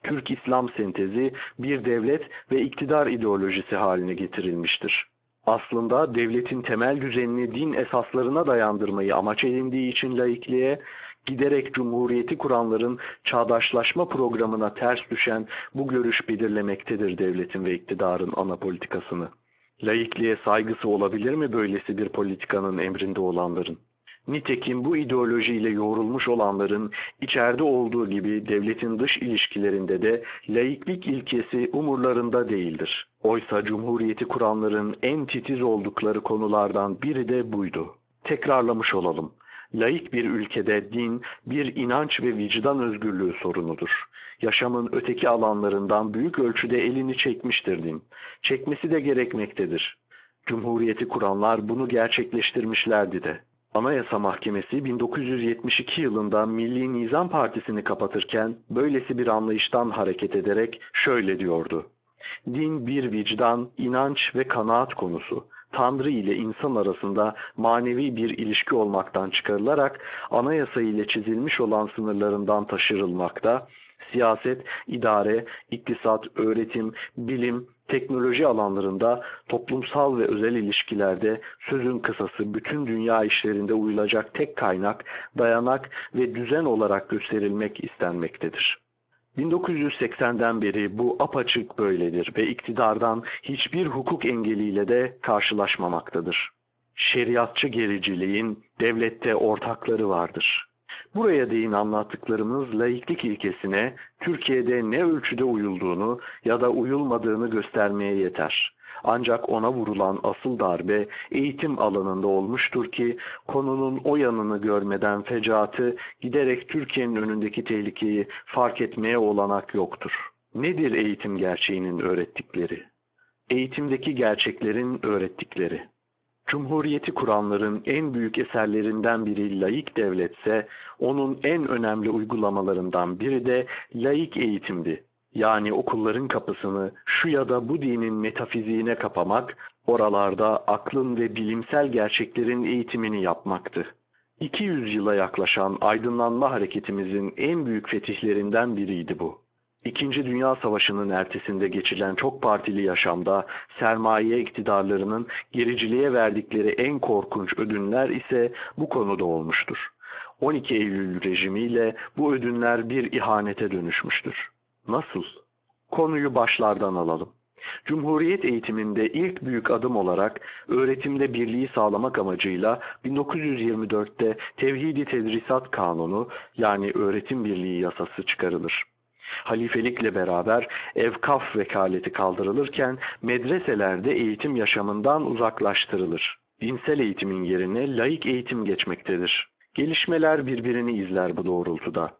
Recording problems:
squashed, flat; heavily
phone-call audio

